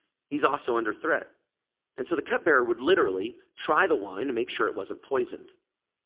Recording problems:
phone-call audio; poor line; nothing above 3.5 kHz

